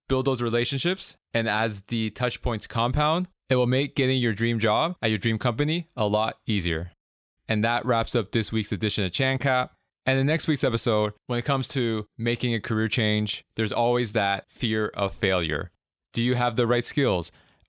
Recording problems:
high frequencies cut off; severe; nothing above 4 kHz

